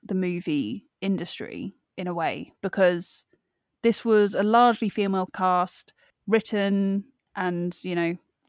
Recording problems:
high frequencies cut off; severe; nothing above 4 kHz

